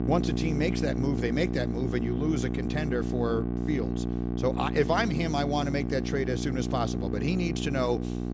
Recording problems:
high frequencies cut off; noticeable; nothing above 8 kHz
electrical hum; loud; throughout; 60 Hz, 6 dB below the speech

